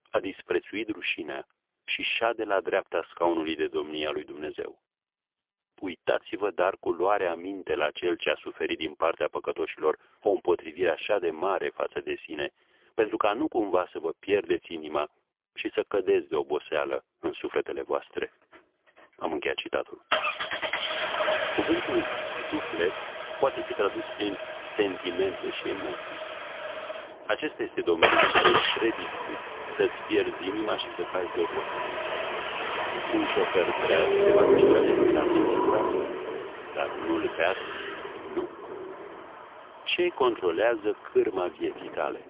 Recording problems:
phone-call audio; poor line; nothing above 3.5 kHz
traffic noise; very loud; from 18 s on; 1 dB above the speech

